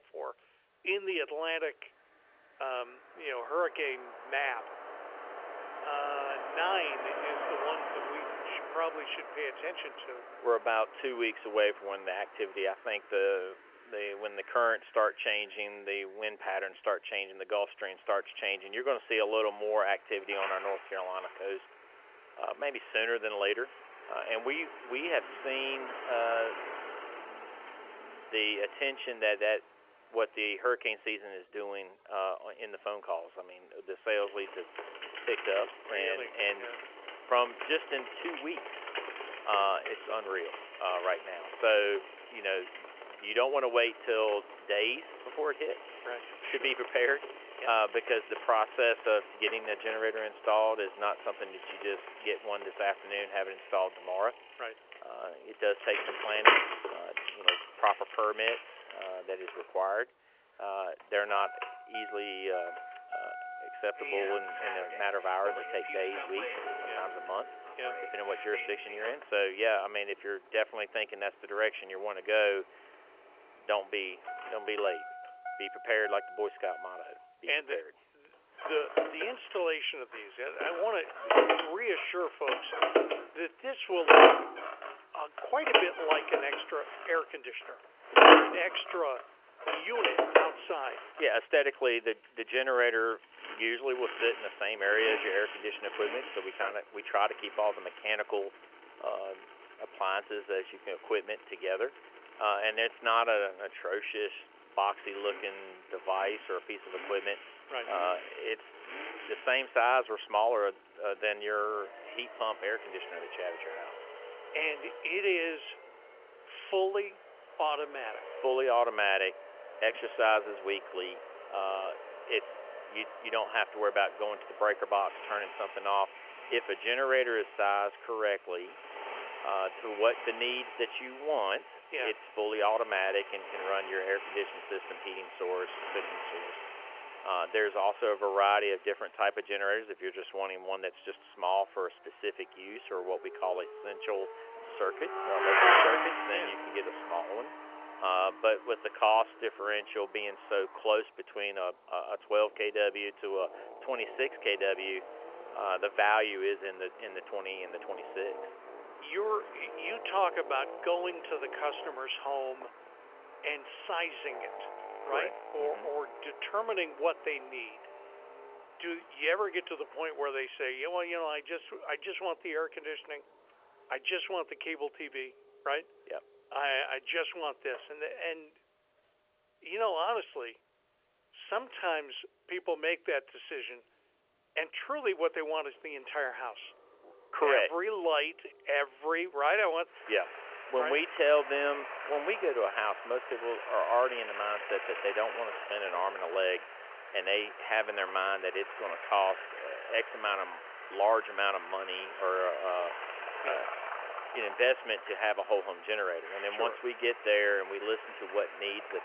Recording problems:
phone-call audio; nothing above 3 kHz
traffic noise; loud; throughout; 2 dB below the speech

